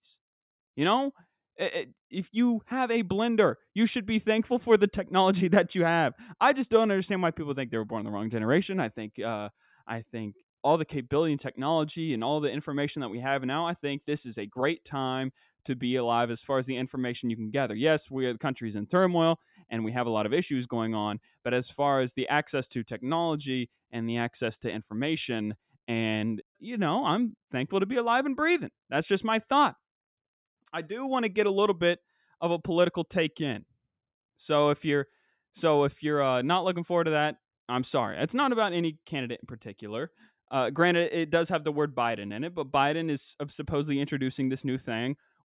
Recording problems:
high frequencies cut off; severe; nothing above 4 kHz

